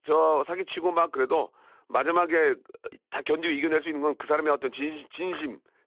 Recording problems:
phone-call audio

